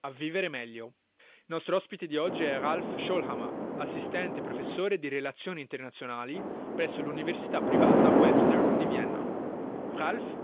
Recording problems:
phone-call audio; nothing above 3.5 kHz
wind noise on the microphone; heavy; from 2.5 to 5 s and from 6.5 s on; 4 dB above the speech

